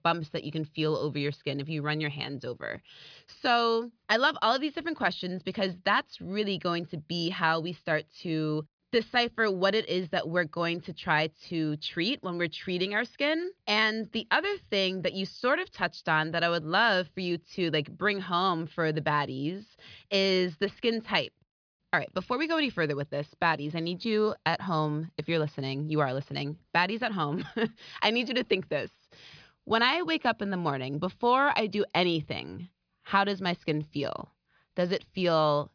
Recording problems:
high frequencies cut off; noticeable; nothing above 5.5 kHz

